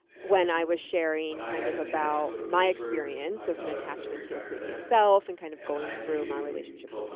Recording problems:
phone-call audio; nothing above 3 kHz
voice in the background; loud; throughout; 10 dB below the speech

